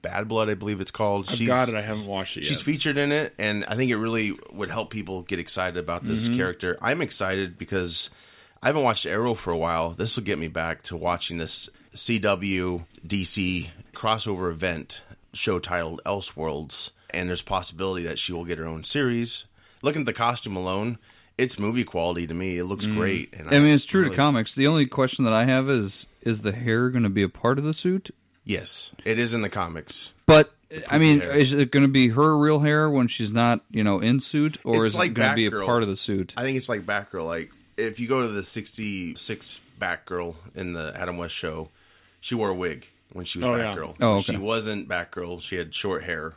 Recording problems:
high frequencies cut off; severe; nothing above 4 kHz

